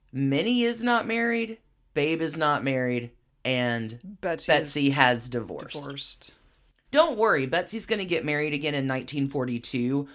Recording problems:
high frequencies cut off; severe; nothing above 4 kHz

